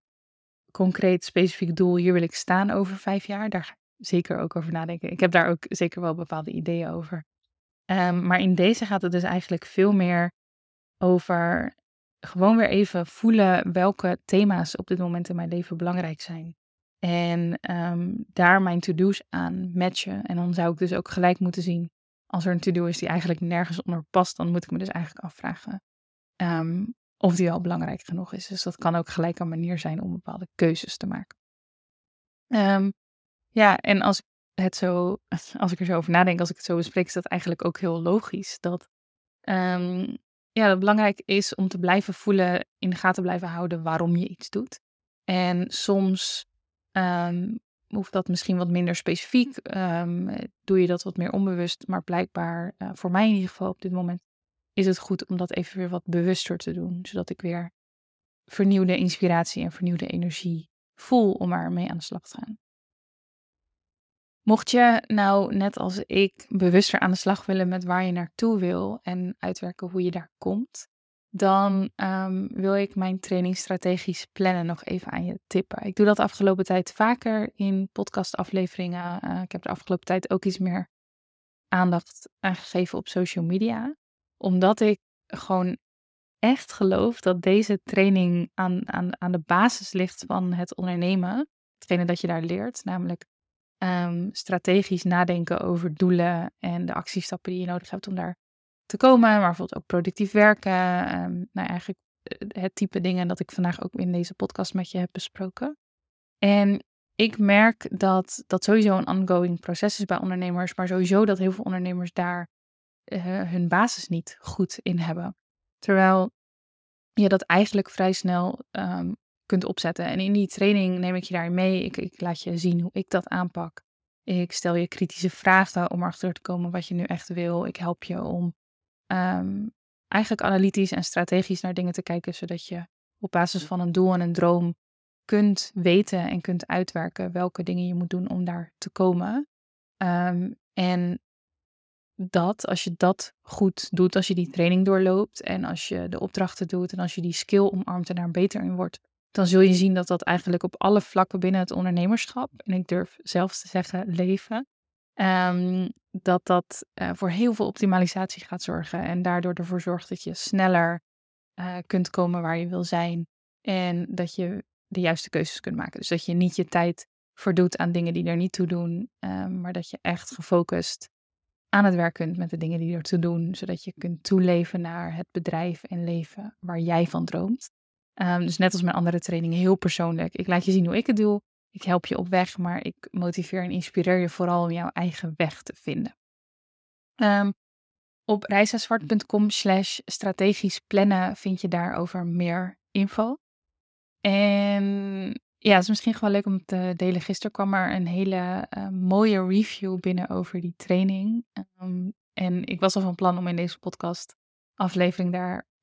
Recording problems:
high frequencies cut off; noticeable; nothing above 8 kHz

